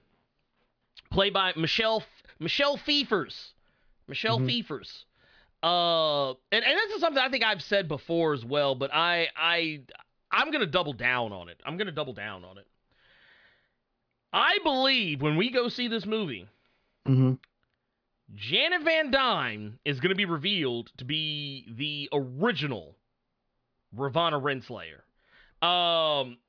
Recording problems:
high frequencies cut off; noticeable; nothing above 5.5 kHz

